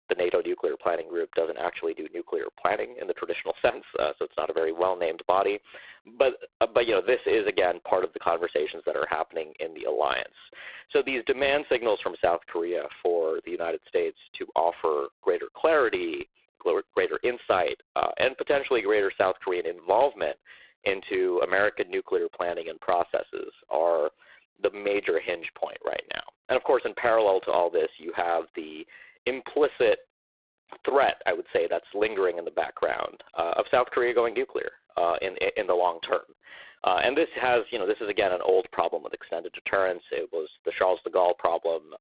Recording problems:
phone-call audio; poor line; nothing above 3.5 kHz

